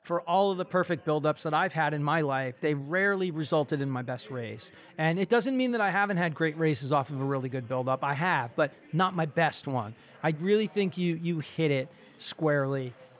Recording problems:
high frequencies cut off; severe; nothing above 4 kHz
chatter from many people; faint; throughout; 30 dB below the speech

